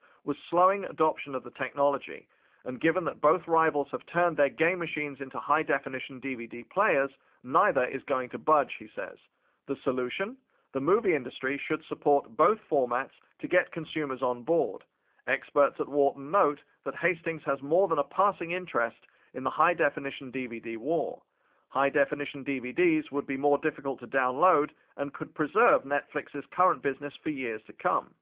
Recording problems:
phone-call audio; nothing above 3.5 kHz

